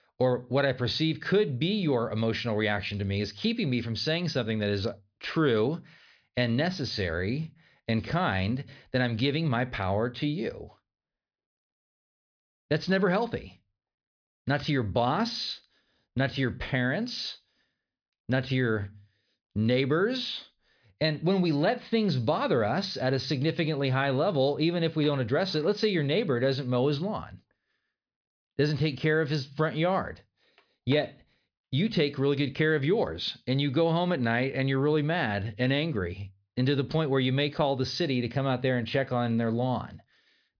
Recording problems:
high frequencies cut off; noticeable; nothing above 5.5 kHz

